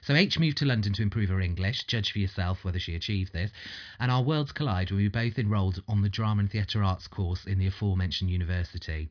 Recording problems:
high frequencies cut off; noticeable; nothing above 5.5 kHz

